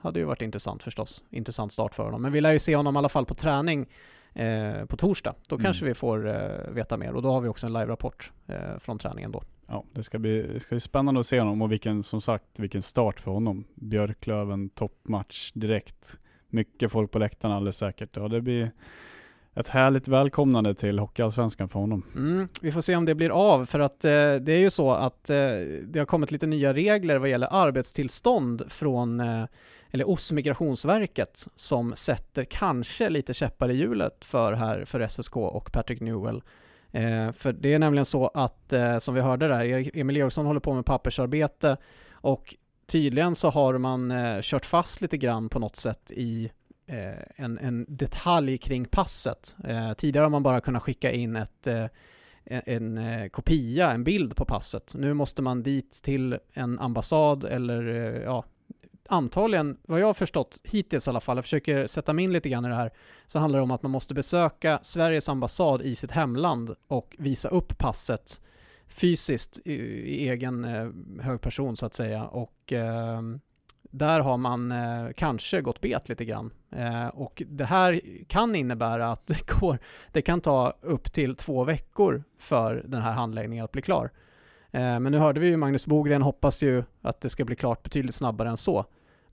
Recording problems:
high frequencies cut off; severe; nothing above 4 kHz

